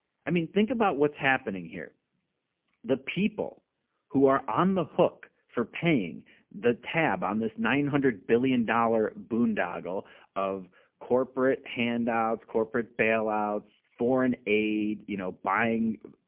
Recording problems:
phone-call audio; poor line; nothing above 3 kHz

